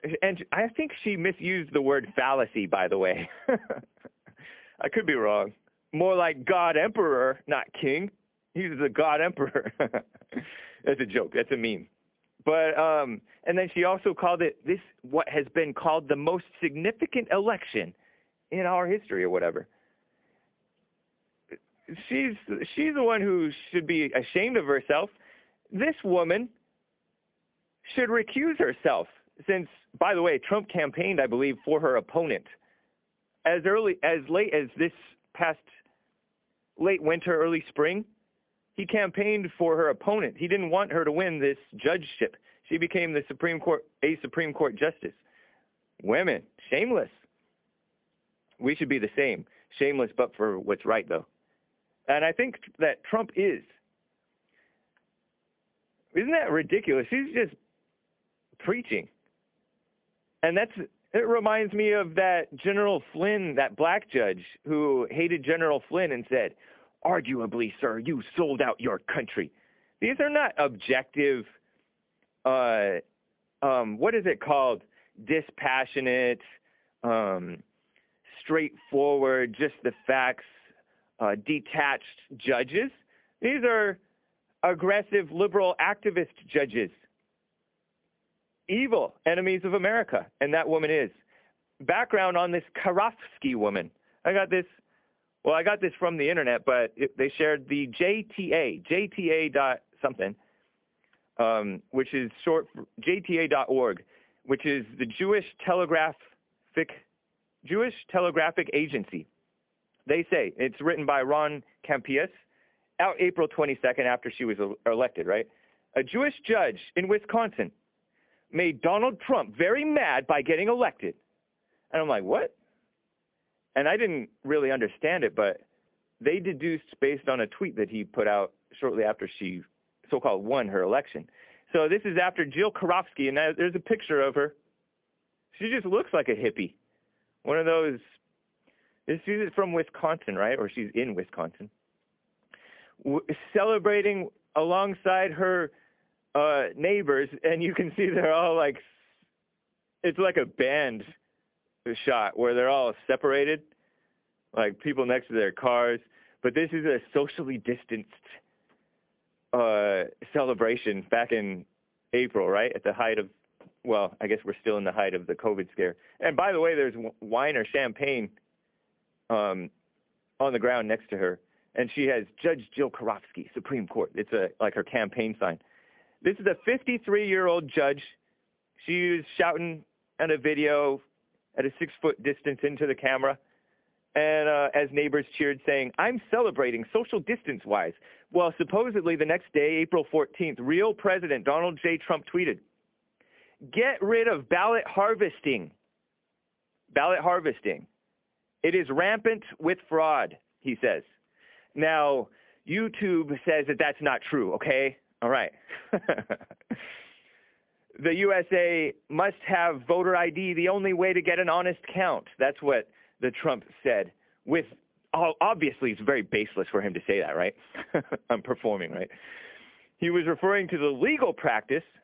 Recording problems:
phone-call audio; poor line; nothing above 3.5 kHz

